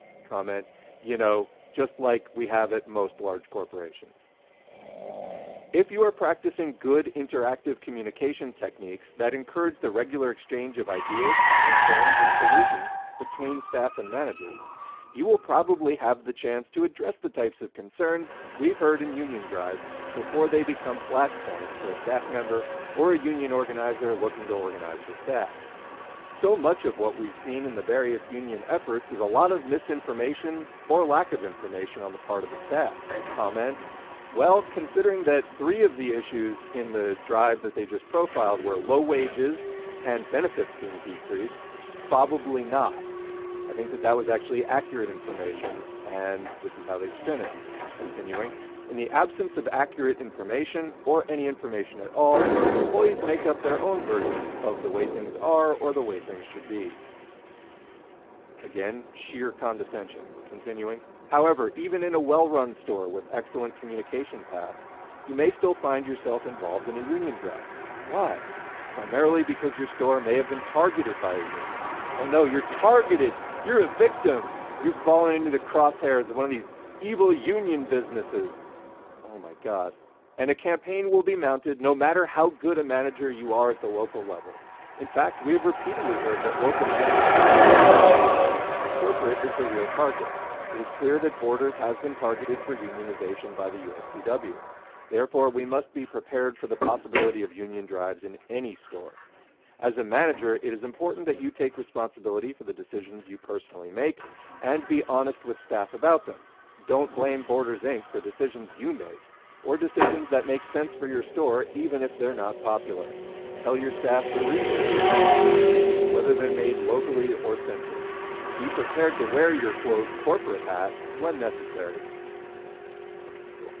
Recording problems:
phone-call audio; poor line
traffic noise; loud; throughout; as loud as the speech

